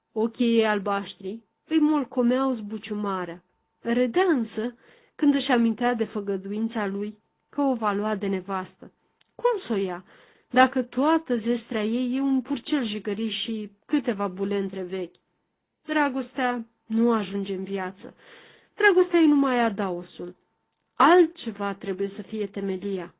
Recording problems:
high frequencies cut off; severe; nothing above 4 kHz
garbled, watery; slightly

